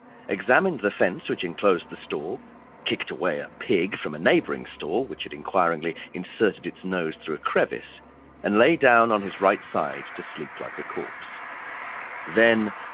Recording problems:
phone-call audio
traffic noise; noticeable; throughout; 15 dB below the speech

